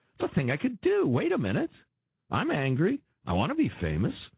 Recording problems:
high frequencies cut off; severe; nothing above 4 kHz
garbled, watery; slightly

